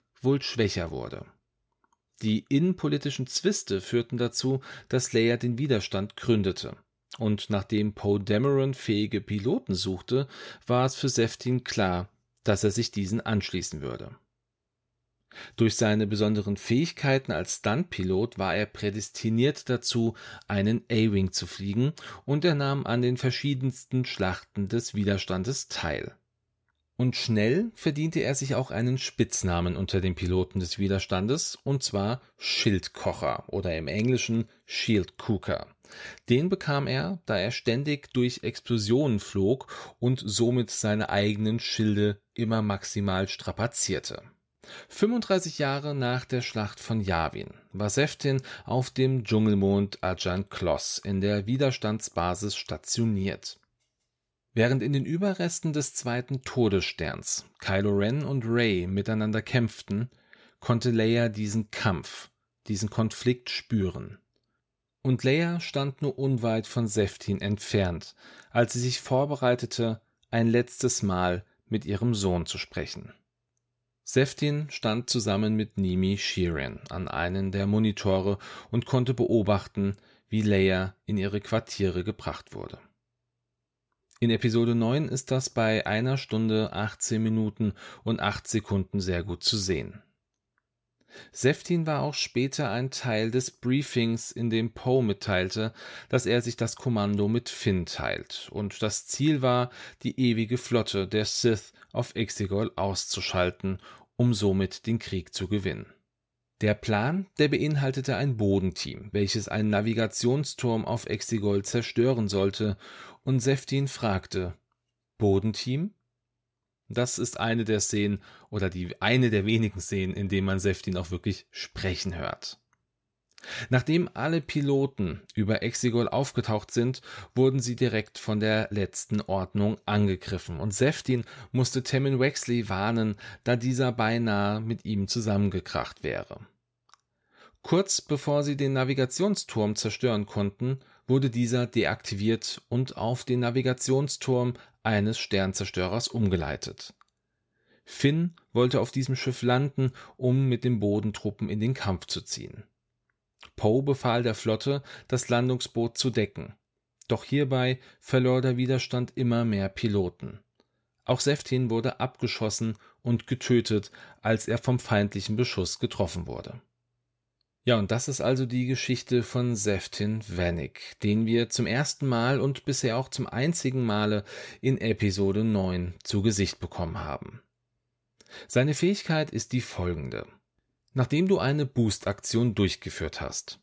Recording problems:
high frequencies cut off; noticeable; nothing above 8 kHz
uneven, jittery; strongly; from 57 s to 2:42

